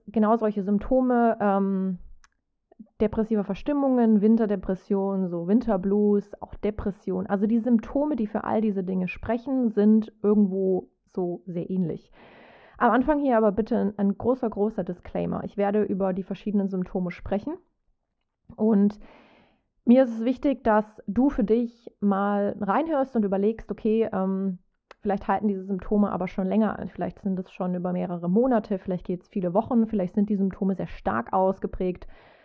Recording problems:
muffled; very; fading above 2.5 kHz
high frequencies cut off; noticeable; nothing above 8 kHz

